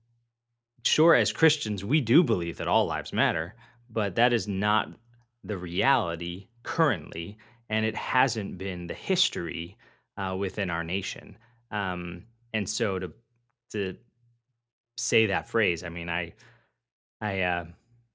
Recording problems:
high frequencies cut off; noticeable; nothing above 8 kHz

